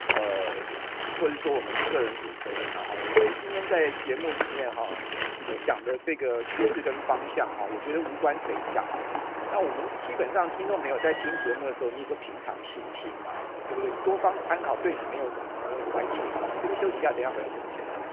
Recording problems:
phone-call audio; nothing above 3 kHz
traffic noise; loud; throughout; 2 dB below the speech
alarm; noticeable; at 11 s; peak 3 dB below the speech

